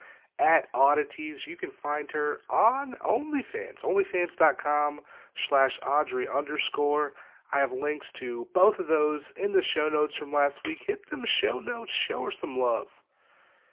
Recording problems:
phone-call audio; poor line; nothing above 3 kHz

